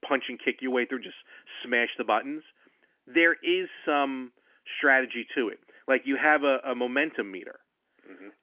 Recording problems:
phone-call audio; nothing above 3.5 kHz

